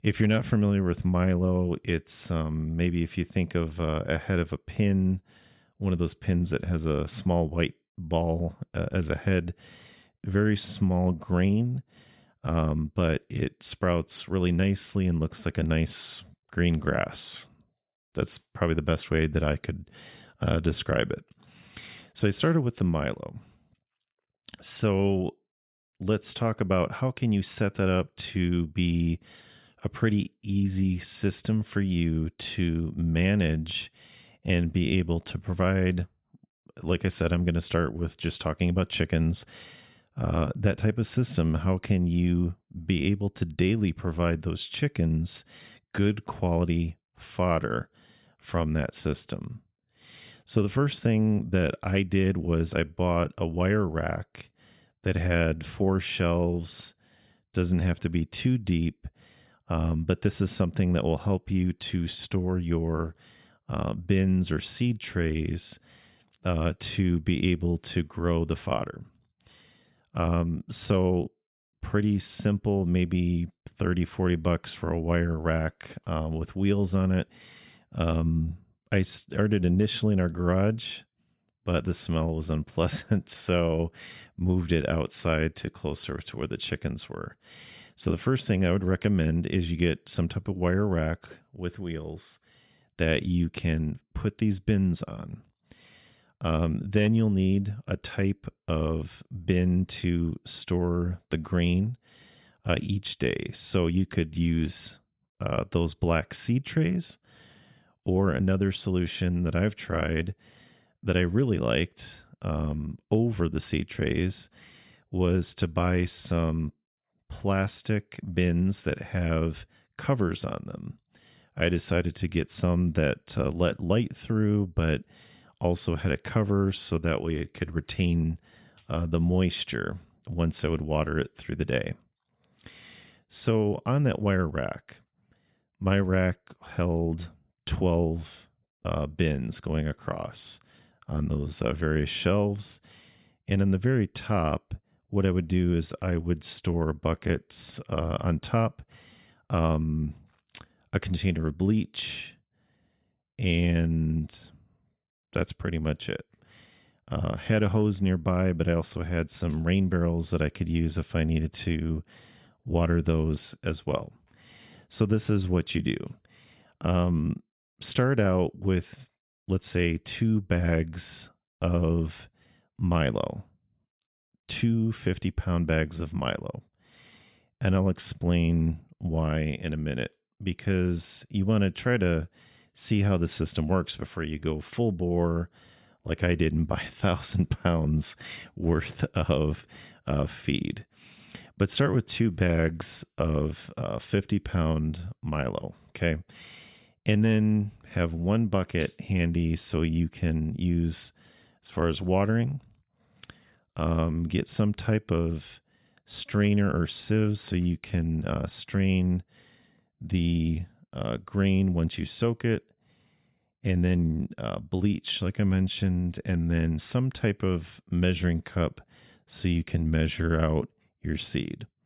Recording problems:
high frequencies cut off; severe; nothing above 4 kHz

